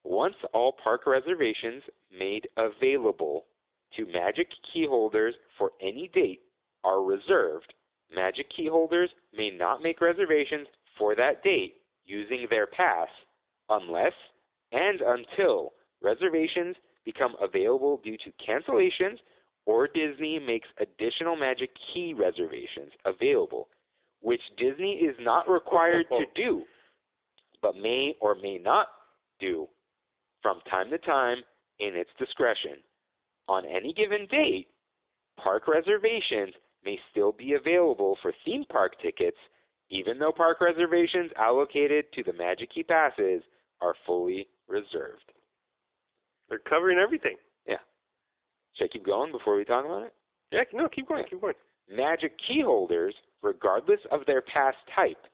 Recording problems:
phone-call audio

